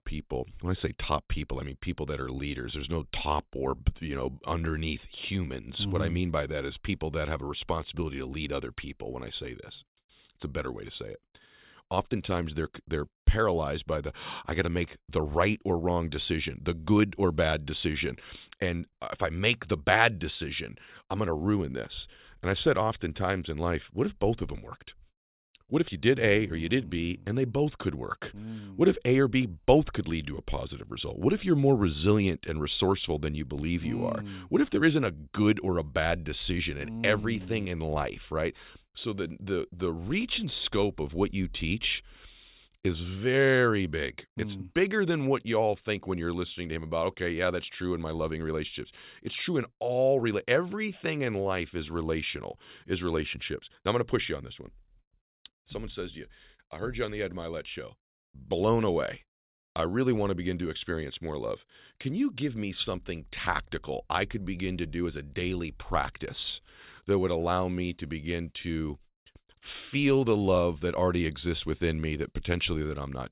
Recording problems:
high frequencies cut off; severe; nothing above 4 kHz

